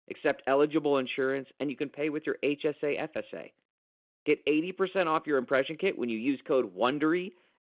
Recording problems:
phone-call audio

